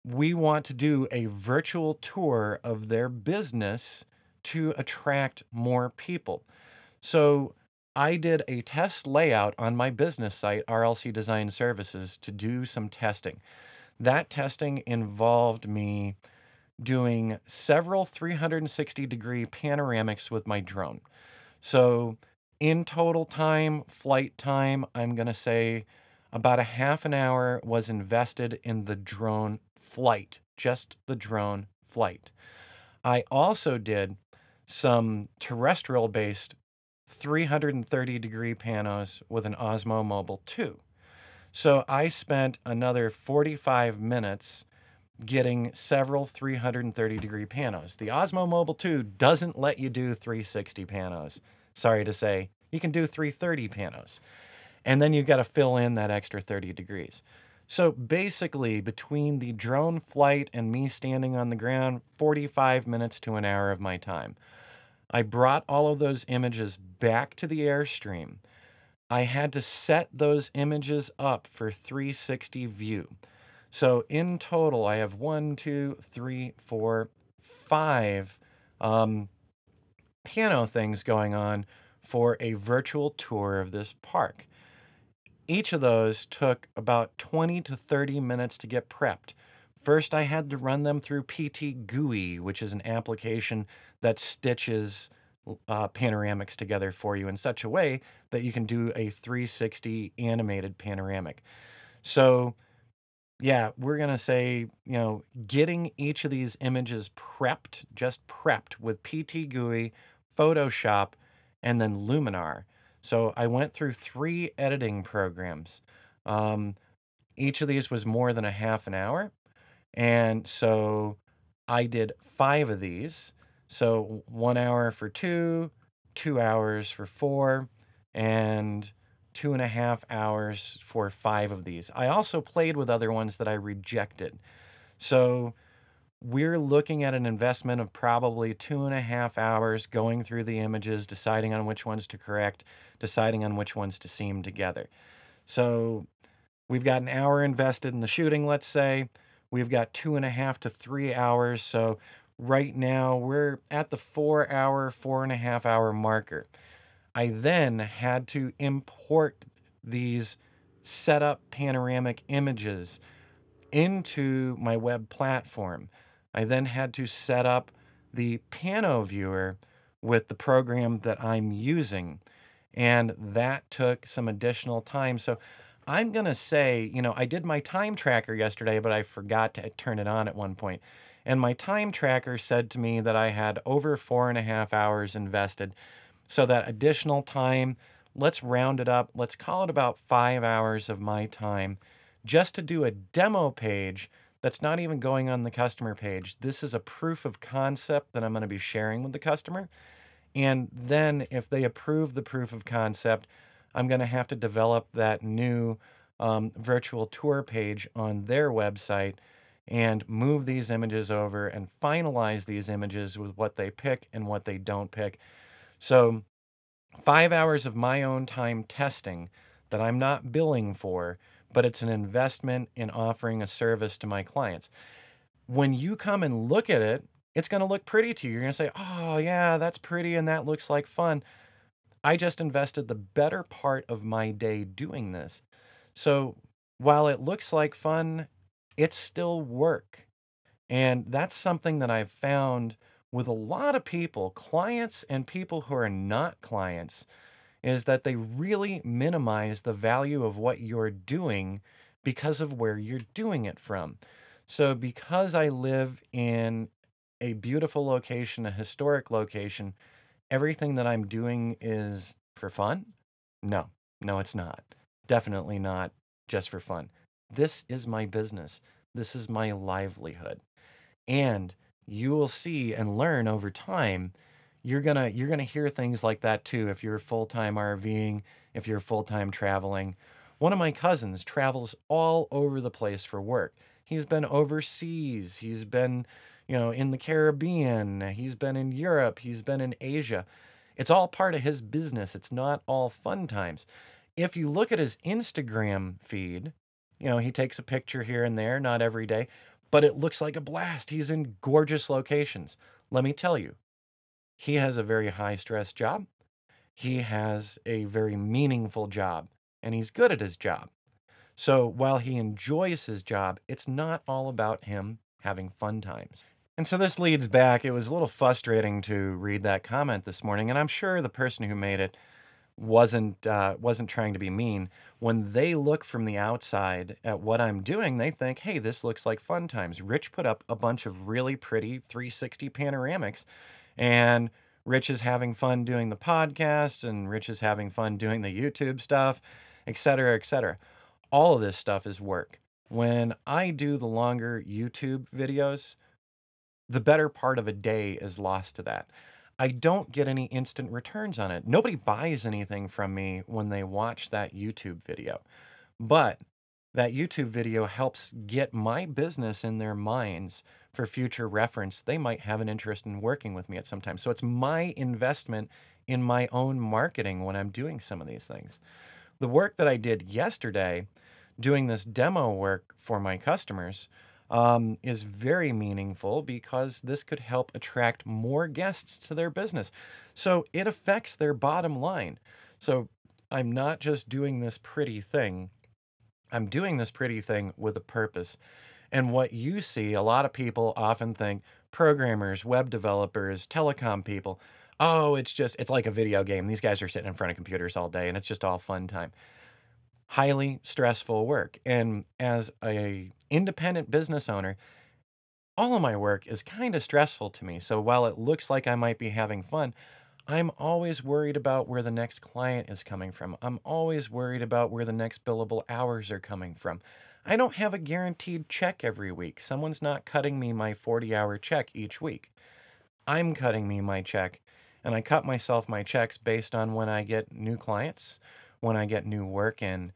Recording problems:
high frequencies cut off; severe; nothing above 4 kHz

